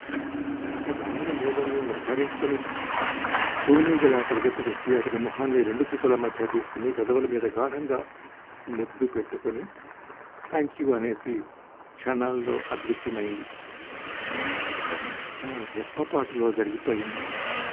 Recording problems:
phone-call audio; poor line
traffic noise; loud; throughout; 6 dB below the speech

